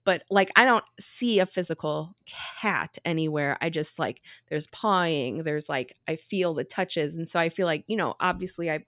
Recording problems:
high frequencies cut off; severe; nothing above 4 kHz

